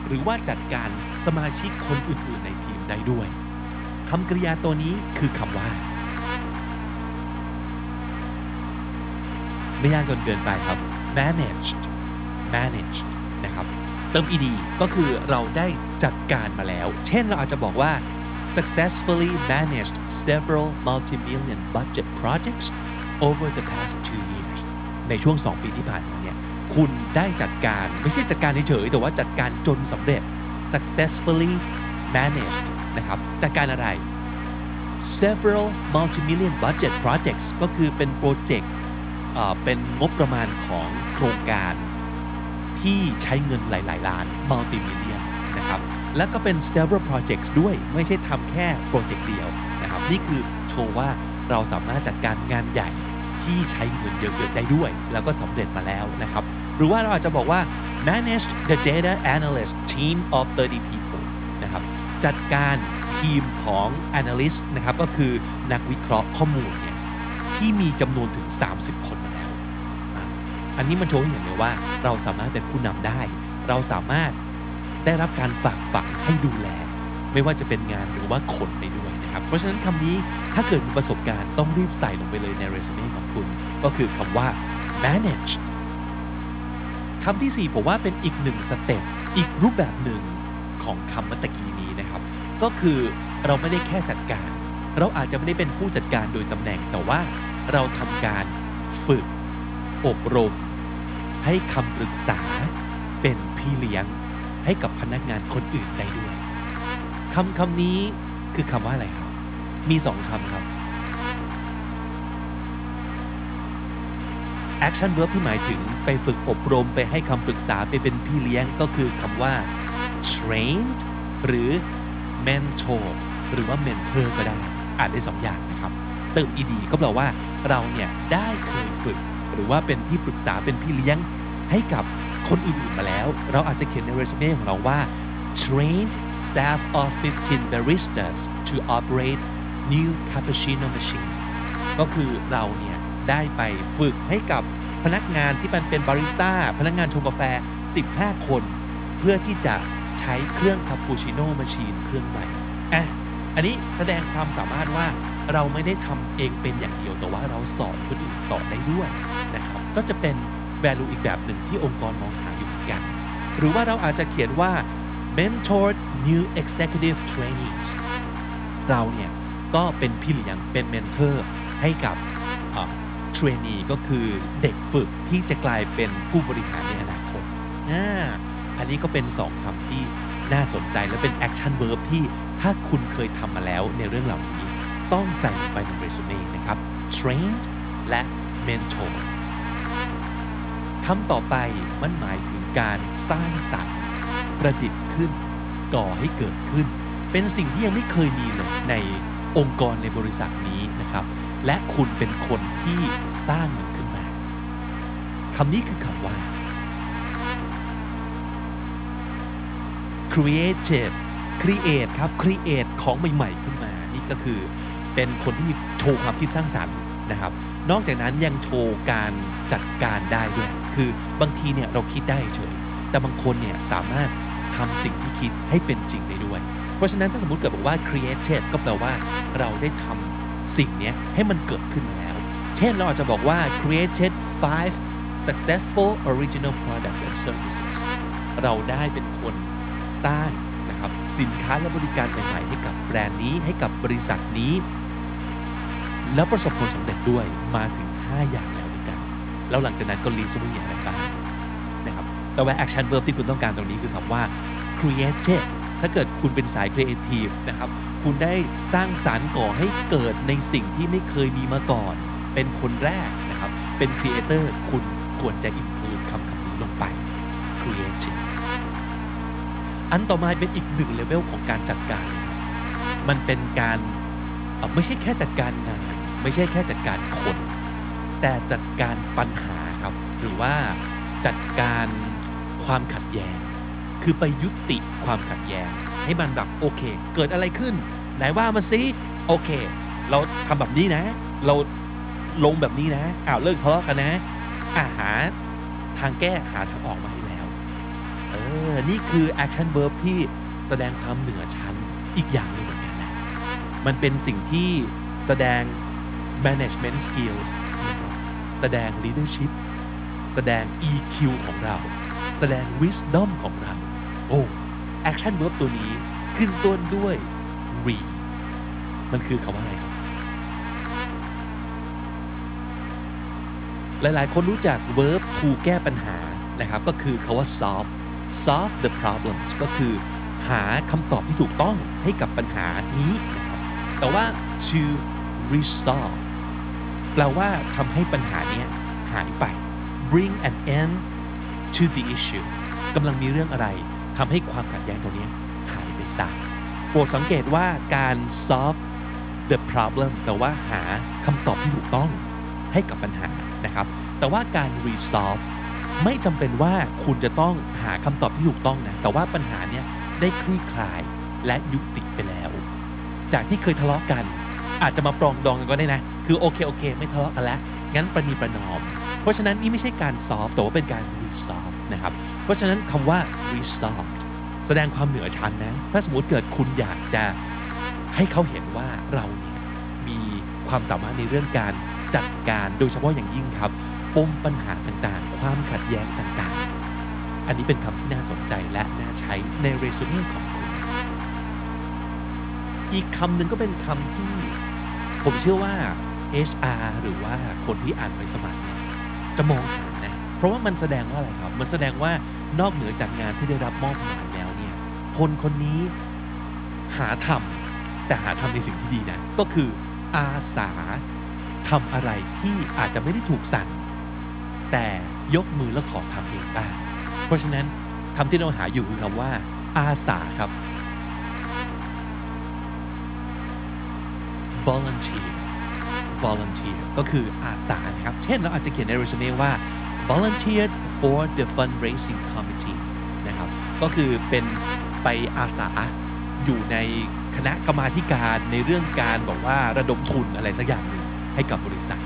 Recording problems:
high frequencies cut off; severe; nothing above 4 kHz
electrical hum; loud; throughout; 60 Hz, 6 dB below the speech

